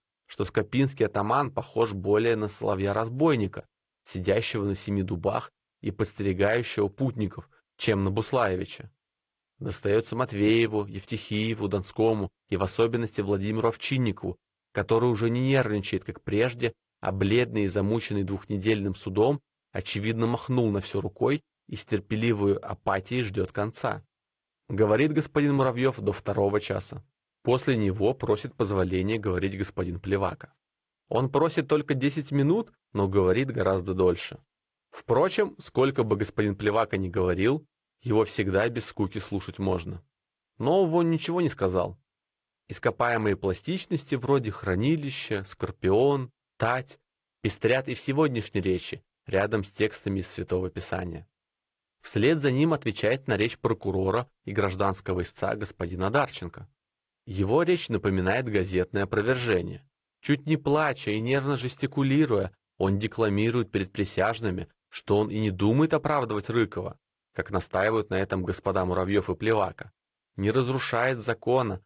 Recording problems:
high frequencies cut off; severe; nothing above 4 kHz
garbled, watery; slightly

